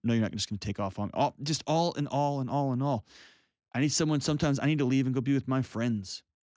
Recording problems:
high frequencies cut off; noticeable; nothing above 8 kHz

